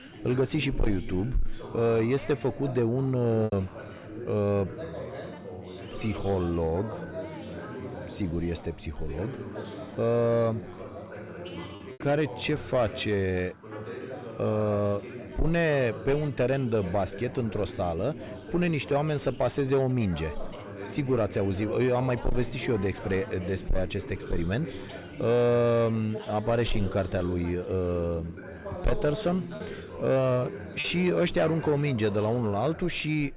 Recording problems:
high frequencies cut off; severe; nothing above 4 kHz
distortion; slight; 10 dB below the speech
background chatter; noticeable; throughout; 4 voices, 10 dB below the speech
choppy; occasionally; at 3.5 s and at 31 s; 3% of the speech affected

